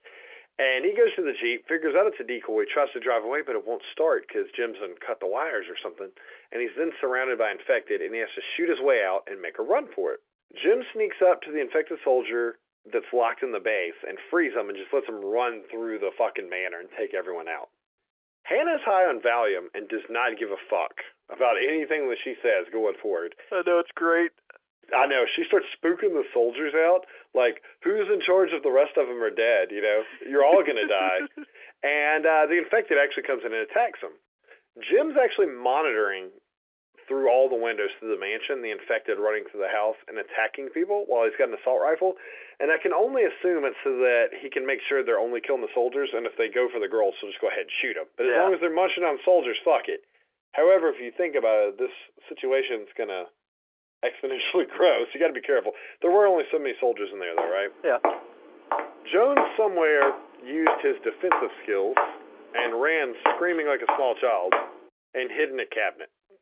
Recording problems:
phone-call audio; nothing above 3.5 kHz
footsteps; loud; from 57 s to 1:05; peak level with the speech

